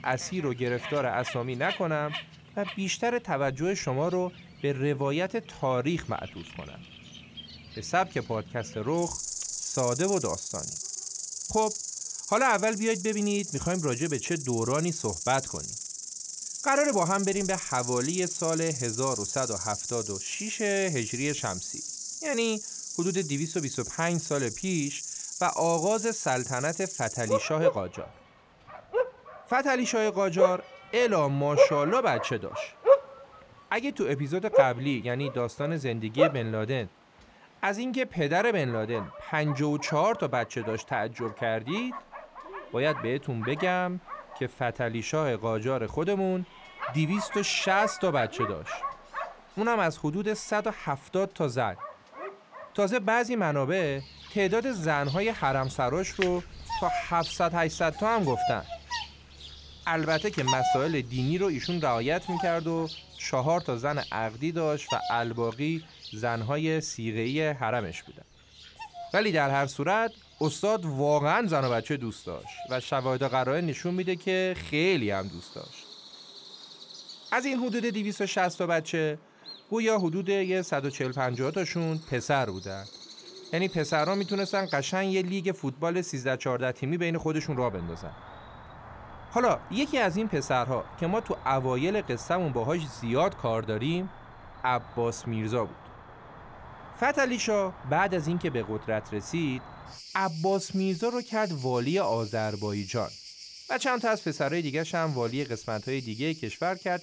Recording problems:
high frequencies cut off; noticeable; nothing above 8 kHz
animal sounds; loud; throughout; 6 dB below the speech

